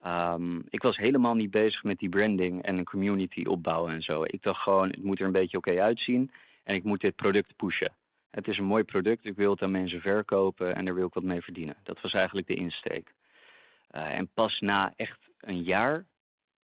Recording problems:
phone-call audio; nothing above 3.5 kHz

